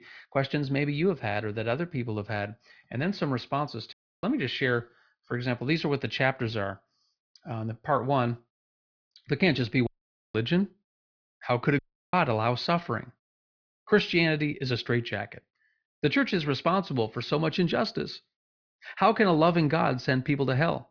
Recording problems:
high frequencies cut off; noticeable; nothing above 5.5 kHz
audio cutting out; at 4 s, at 10 s and at 12 s

